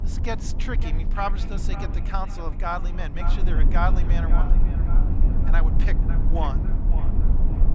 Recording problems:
echo of what is said; strong; throughout; 550 ms later, 10 dB below the speech
high frequencies cut off; noticeable; nothing above 8 kHz
low rumble; loud; throughout; 8 dB below the speech

